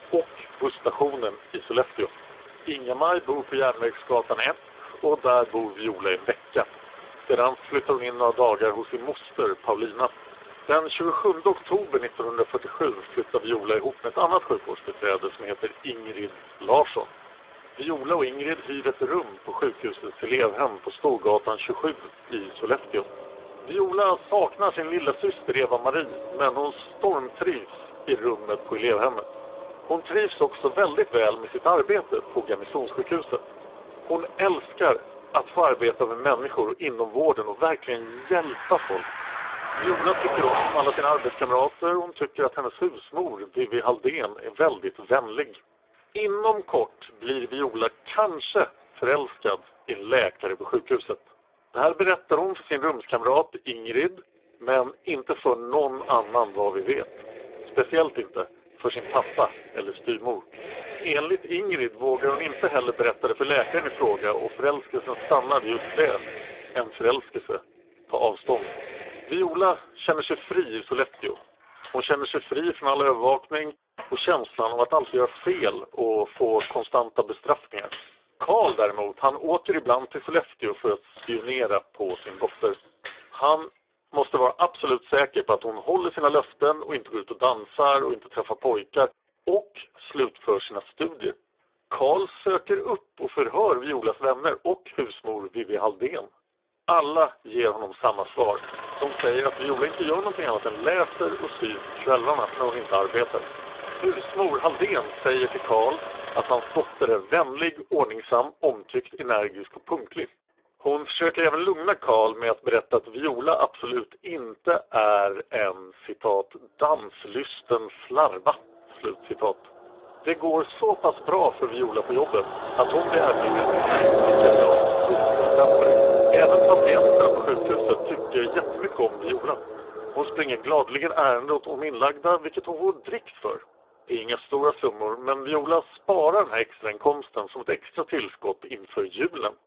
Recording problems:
phone-call audio; poor line
traffic noise; loud; throughout; 1 dB below the speech

